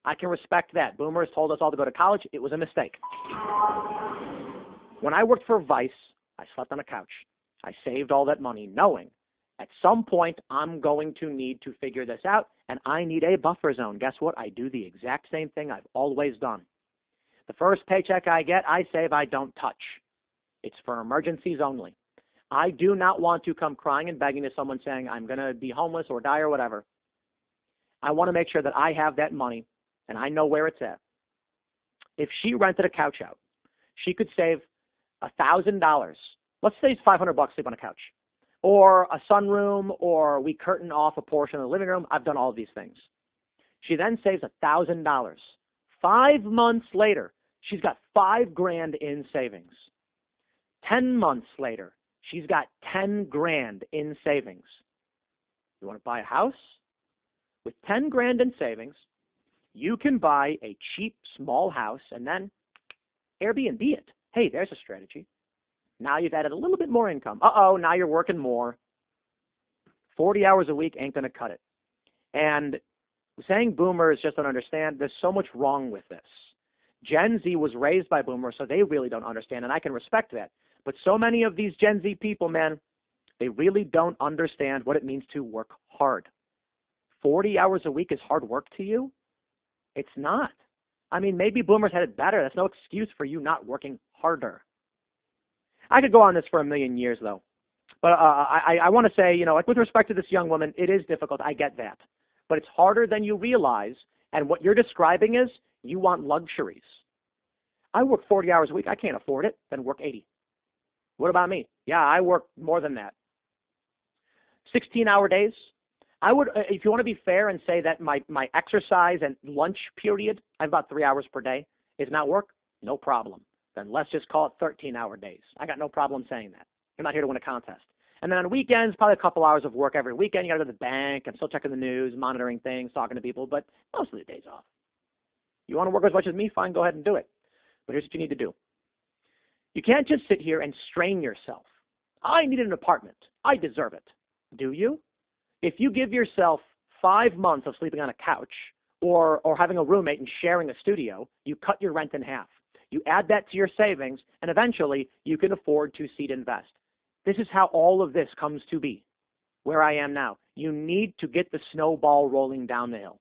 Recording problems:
phone-call audio; poor line
doorbell; loud; from 3 to 4.5 s; peak level with the speech

